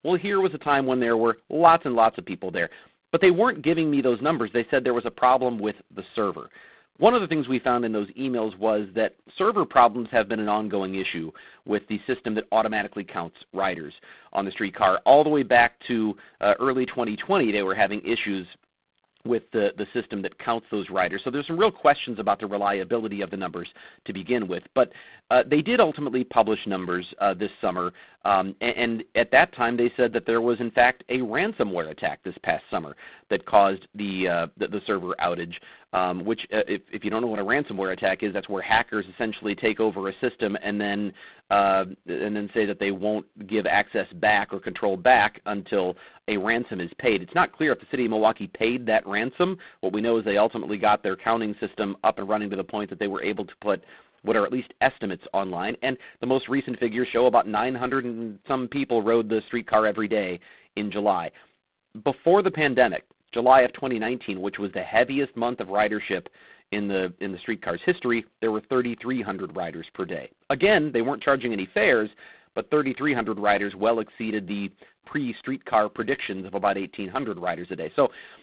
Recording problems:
phone-call audio; poor line; nothing above 4 kHz

